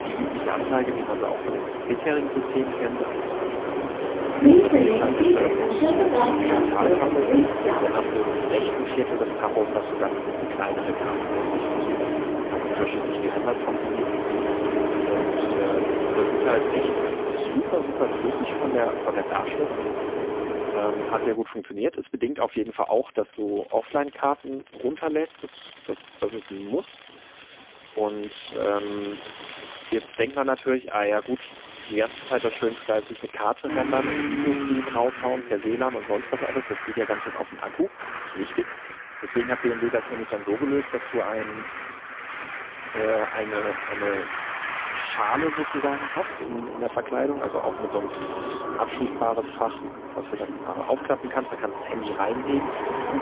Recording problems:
phone-call audio; poor line; nothing above 3.5 kHz
traffic noise; very loud; throughout; 1 dB above the speech

